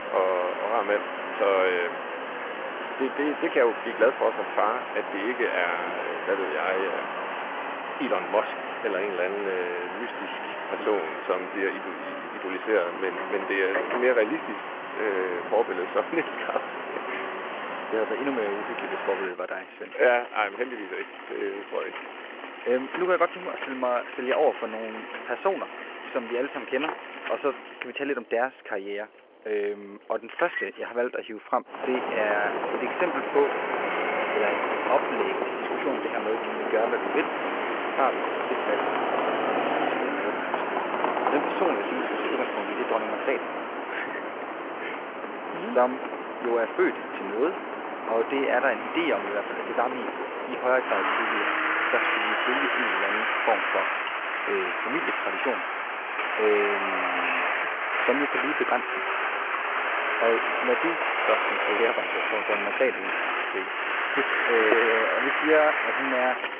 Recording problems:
phone-call audio
traffic noise; loud; throughout; as loud as the speech

